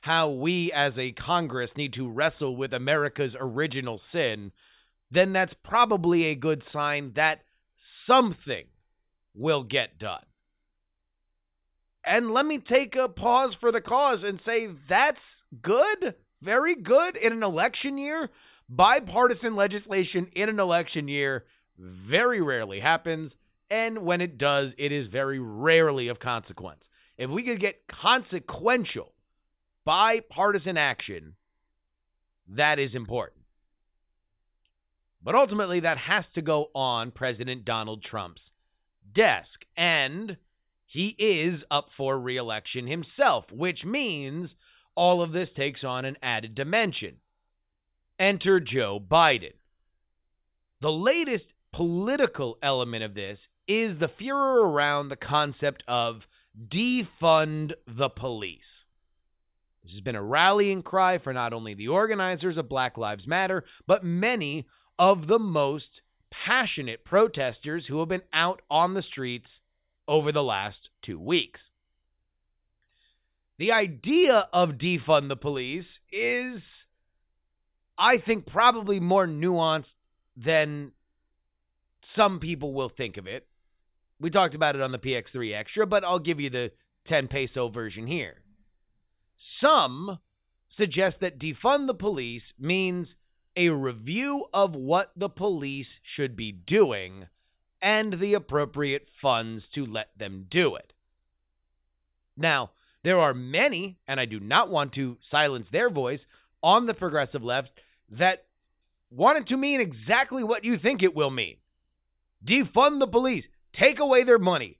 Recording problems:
high frequencies cut off; severe; nothing above 4 kHz

